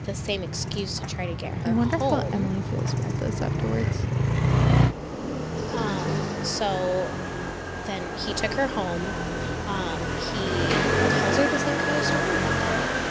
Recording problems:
high frequencies cut off; noticeable; nothing above 8 kHz
traffic noise; very loud; throughout; 3 dB above the speech
train or aircraft noise; faint; throughout; 25 dB below the speech

